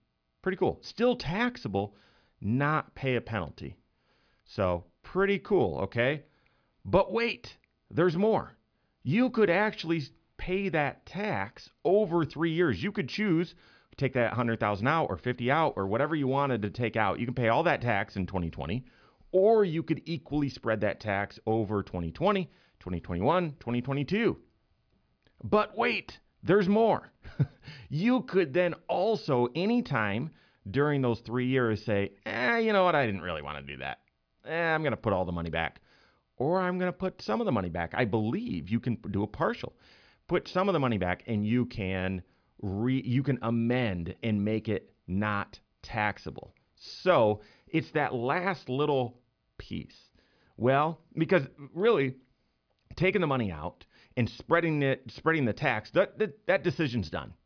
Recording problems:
high frequencies cut off; noticeable; nothing above 5.5 kHz

